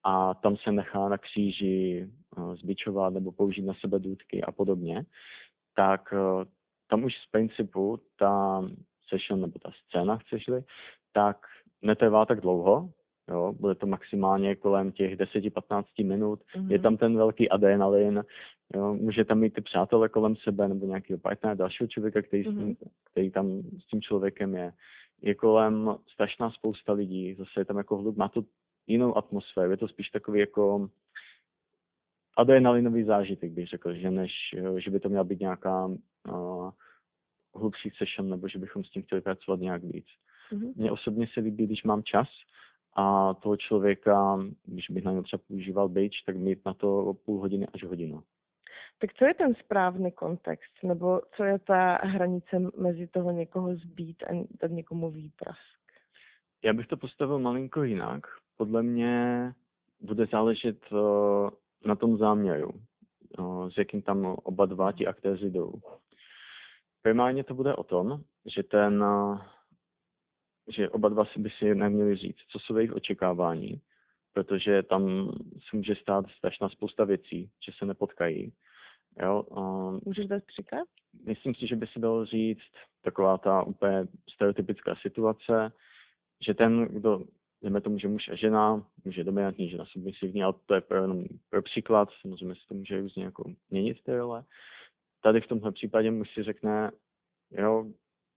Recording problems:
phone-call audio

